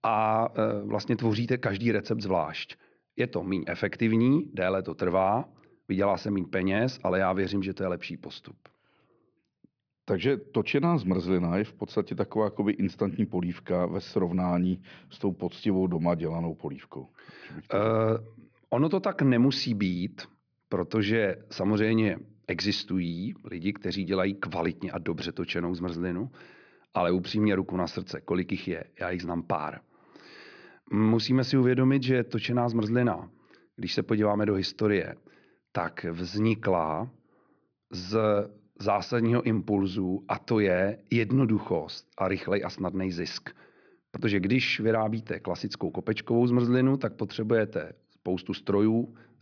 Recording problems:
high frequencies cut off; noticeable; nothing above 5.5 kHz

